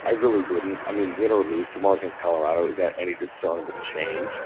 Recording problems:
phone-call audio; poor line
traffic noise; noticeable; throughout; 10 dB below the speech

